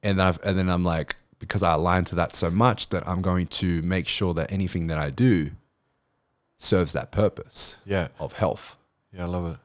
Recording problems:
high frequencies cut off; severe; nothing above 4 kHz

